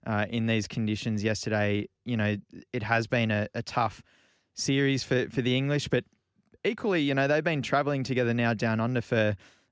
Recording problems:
high frequencies cut off; noticeable; nothing above 8 kHz

